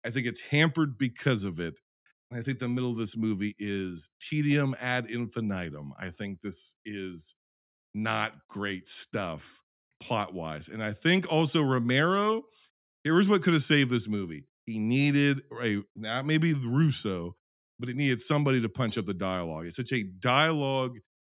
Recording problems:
high frequencies cut off; severe; nothing above 4 kHz

